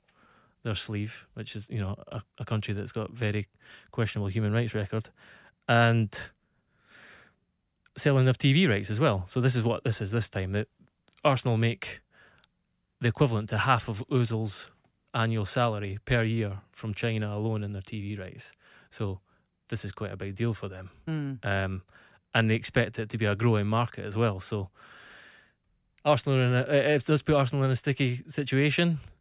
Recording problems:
high frequencies cut off; severe; nothing above 4 kHz

